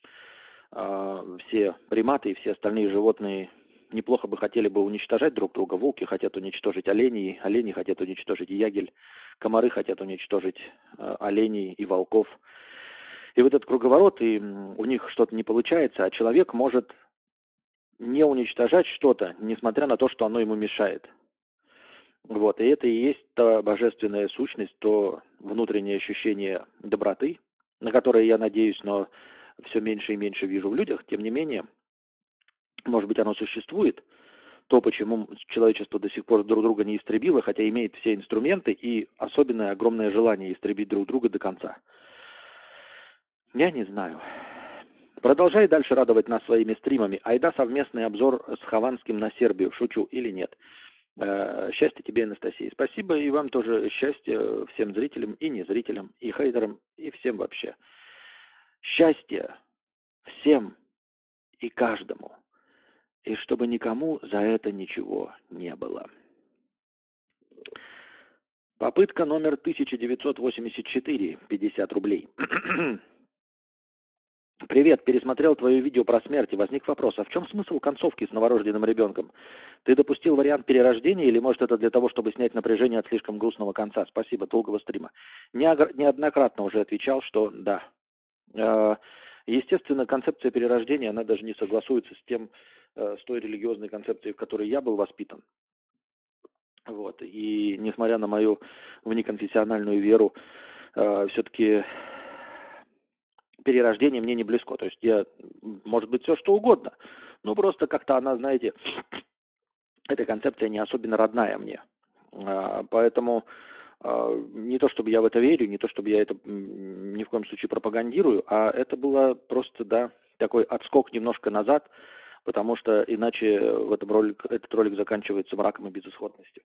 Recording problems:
phone-call audio

